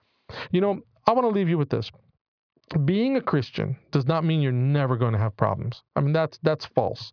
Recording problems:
squashed, flat; heavily
high frequencies cut off; noticeable; nothing above 5.5 kHz
muffled; very slightly; fading above 2 kHz

